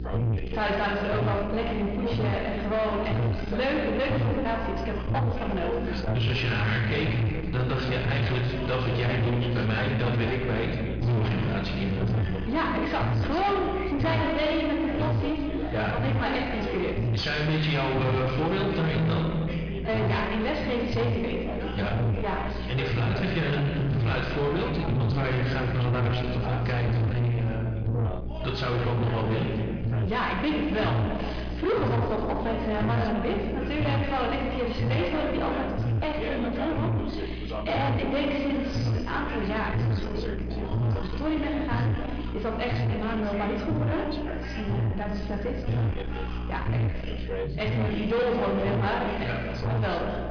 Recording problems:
distortion; heavy; 8 dB below the speech
room echo; noticeable; dies away in 1.3 s
high frequencies cut off; noticeable; nothing above 5.5 kHz
off-mic speech; somewhat distant
electrical hum; loud; throughout; 60 Hz, 9 dB below the speech
background chatter; noticeable; throughout; 2 voices, 10 dB below the speech

